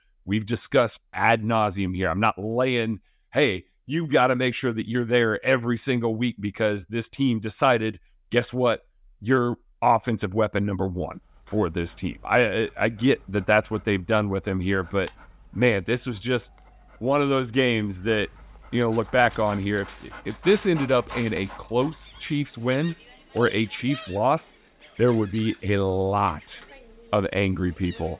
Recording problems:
high frequencies cut off; severe; nothing above 4 kHz
animal sounds; faint; from 12 s on; 20 dB below the speech

